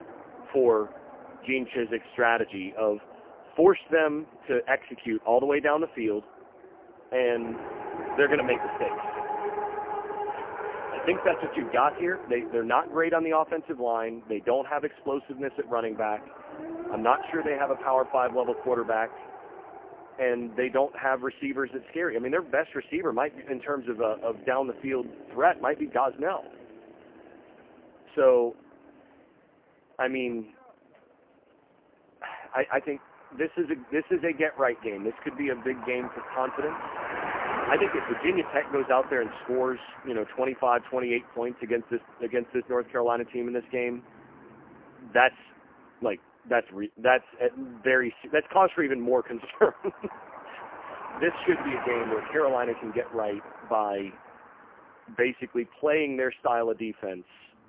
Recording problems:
phone-call audio; poor line; nothing above 3 kHz
traffic noise; noticeable; throughout; 10 dB below the speech

